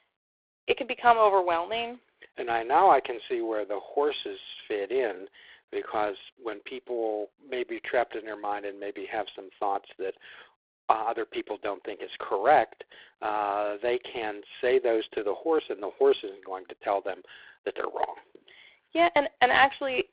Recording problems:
phone-call audio; poor line

